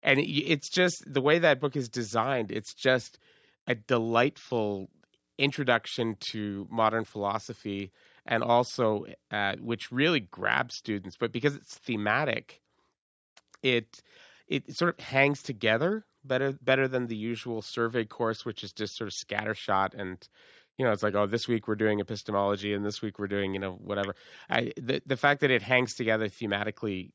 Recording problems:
high frequencies cut off; noticeable; nothing above 8 kHz

